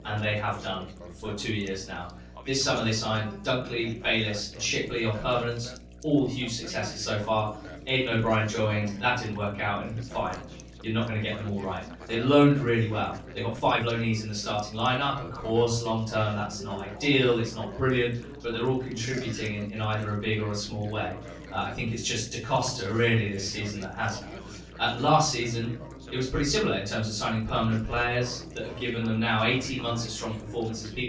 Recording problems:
off-mic speech; far
high frequencies cut off; noticeable; nothing above 8 kHz
room echo; slight; dies away in 0.4 s
background chatter; noticeable; throughout; 3 voices, 15 dB below the speech
electrical hum; faint; throughout; 60 Hz, 25 dB below the speech
uneven, jittery; strongly; from 7.5 to 29 s

